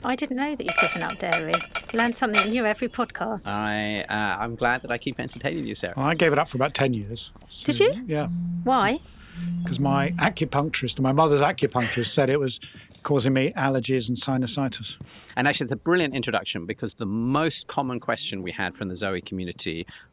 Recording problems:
high frequencies cut off; severe; nothing above 4 kHz
animal sounds; loud; throughout; 2 dB below the speech
phone ringing; noticeable; from 8 to 10 s; peak 4 dB below the speech

